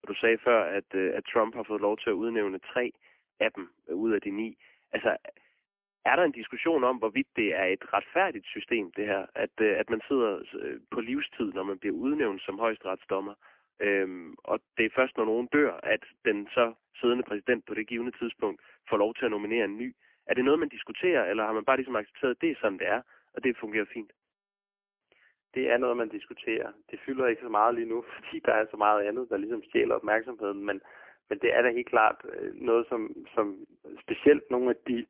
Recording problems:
phone-call audio; poor line; nothing above 3 kHz

